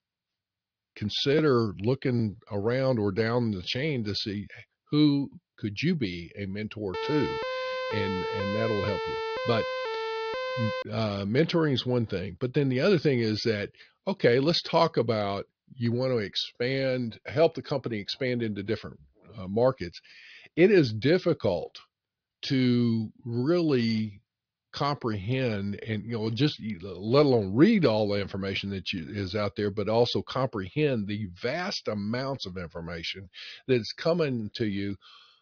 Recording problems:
high frequencies cut off; noticeable; nothing above 5.5 kHz
siren; noticeable; from 7 to 11 s; peak 4 dB below the speech

